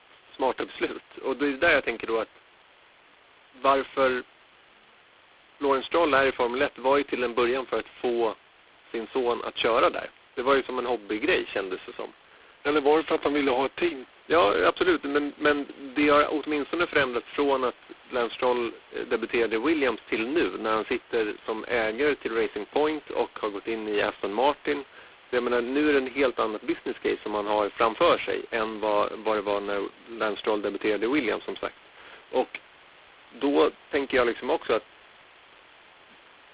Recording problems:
phone-call audio; poor line; nothing above 4 kHz
hiss; faint; throughout; 25 dB below the speech

